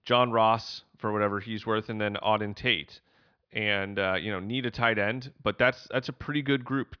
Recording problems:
high frequencies cut off; noticeable; nothing above 5.5 kHz

